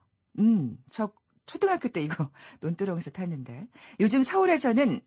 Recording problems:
high frequencies cut off; severe; nothing above 4 kHz
garbled, watery; slightly

